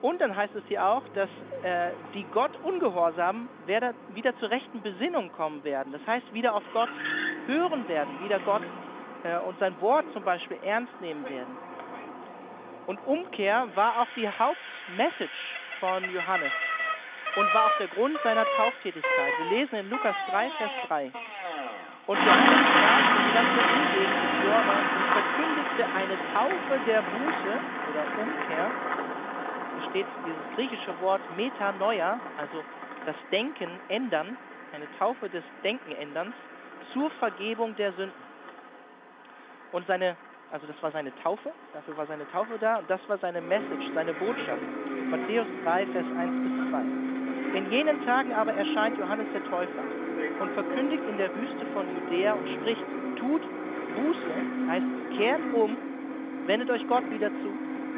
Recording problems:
phone-call audio; nothing above 3.5 kHz
traffic noise; very loud; throughout; 1 dB above the speech

